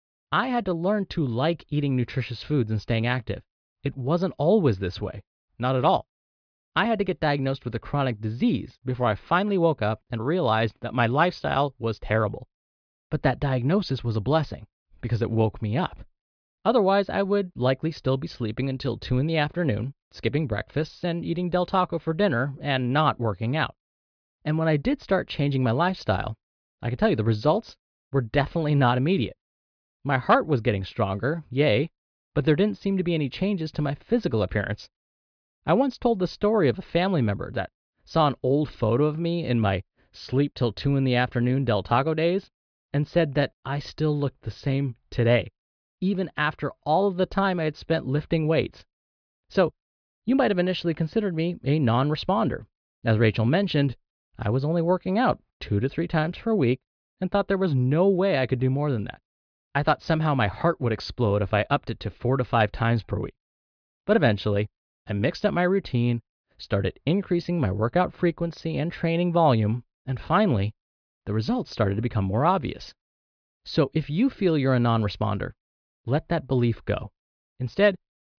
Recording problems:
high frequencies cut off; noticeable; nothing above 5.5 kHz

